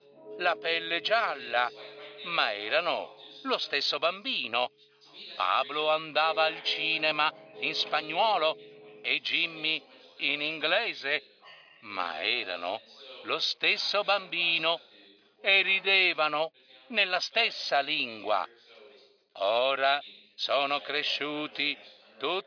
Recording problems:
thin; very; fading below 550 Hz
high frequencies cut off; noticeable; nothing above 5.5 kHz
background music; faint; throughout; 20 dB below the speech
background chatter; faint; throughout; 2 voices, 20 dB below the speech
uneven, jittery; strongly; from 0.5 to 21 s

